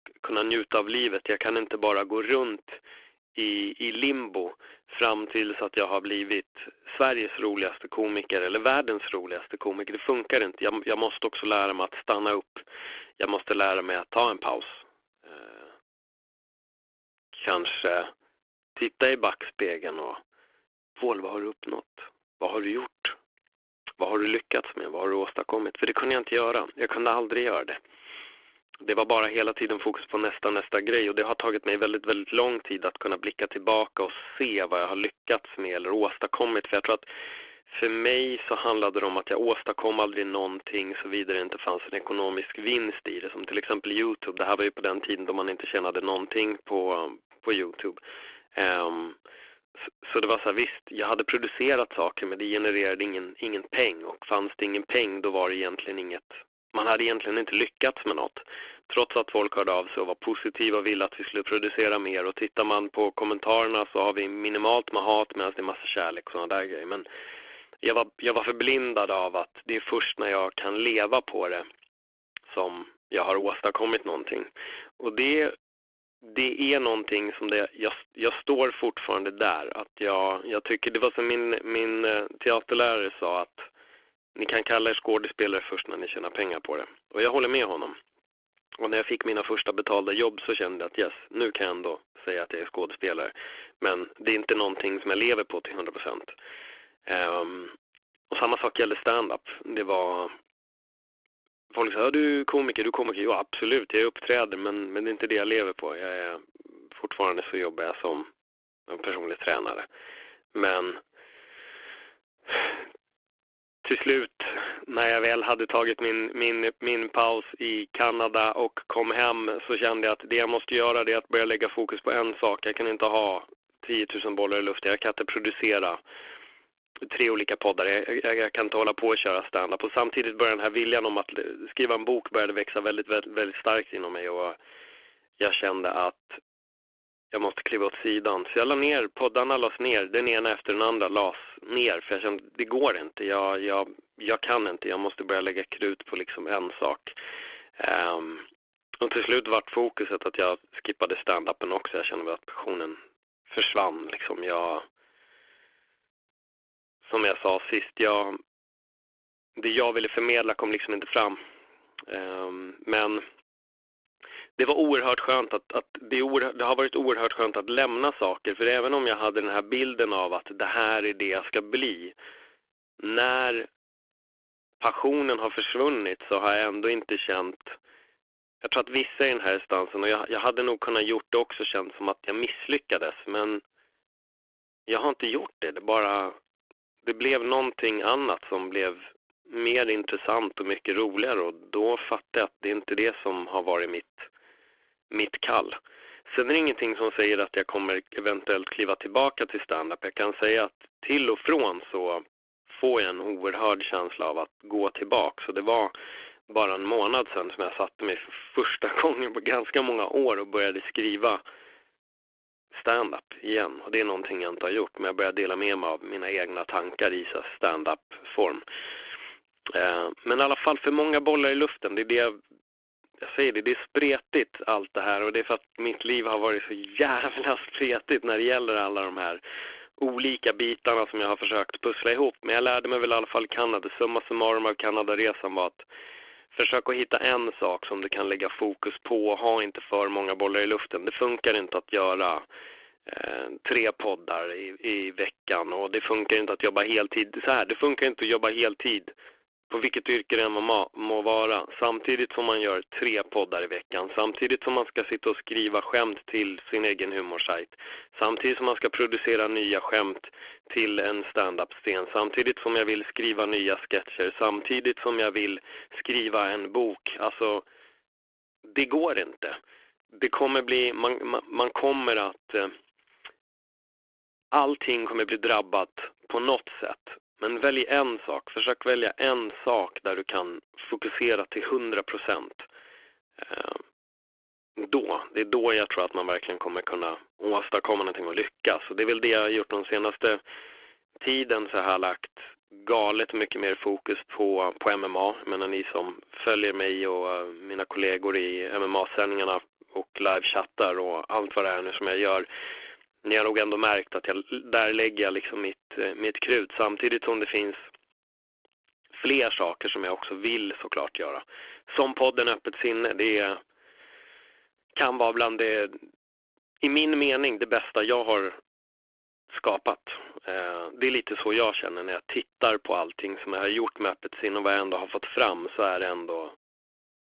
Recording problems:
phone-call audio

